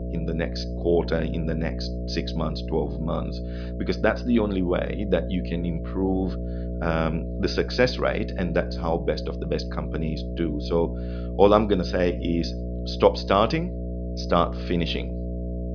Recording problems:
high frequencies cut off; noticeable; nothing above 5.5 kHz
electrical hum; noticeable; throughout; 60 Hz, 15 dB below the speech

